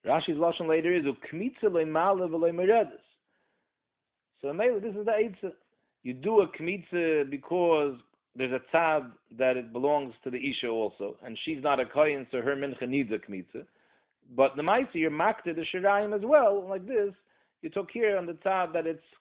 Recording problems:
phone-call audio; nothing above 3.5 kHz

